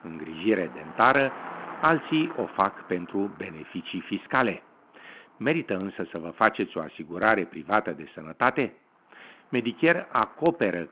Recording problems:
phone-call audio
traffic noise; noticeable; throughout; 20 dB below the speech

